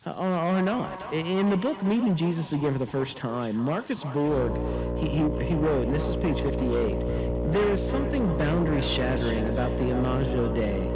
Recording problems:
high frequencies cut off; severe; nothing above 4 kHz
echo of what is said; noticeable; throughout; 340 ms later, 15 dB below the speech
distortion; slight; 13% of the sound clipped
electrical hum; loud; from 4.5 s on; 60 Hz, 3 dB below the speech
rain or running water; faint; throughout; 25 dB below the speech

